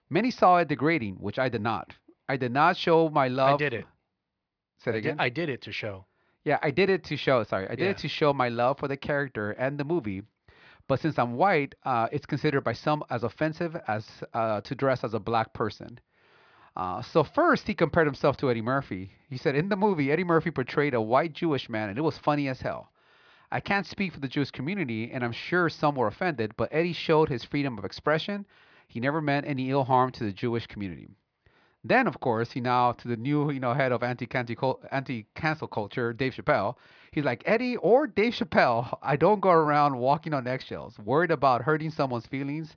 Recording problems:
high frequencies cut off; noticeable; nothing above 5.5 kHz

